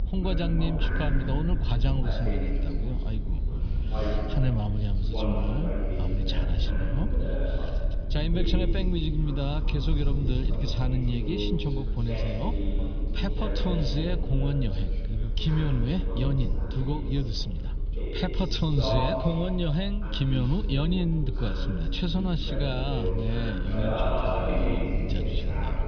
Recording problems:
high frequencies cut off; noticeable; nothing above 5.5 kHz
room echo; very slight; dies away in 3 s
background chatter; loud; throughout; 2 voices, 5 dB below the speech
low rumble; noticeable; throughout; 15 dB below the speech

